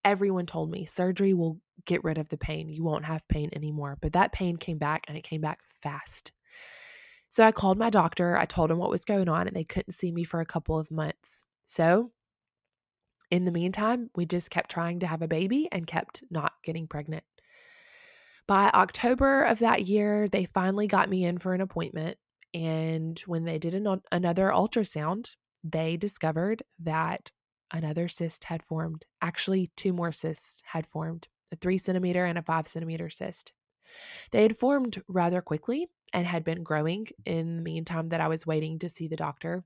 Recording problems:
high frequencies cut off; severe; nothing above 4 kHz

